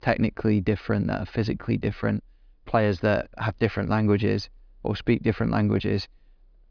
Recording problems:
high frequencies cut off; noticeable; nothing above 5.5 kHz

